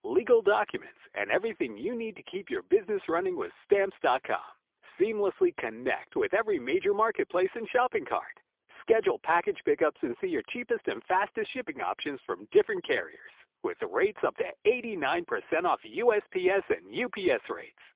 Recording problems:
phone-call audio; poor line; nothing above 3.5 kHz

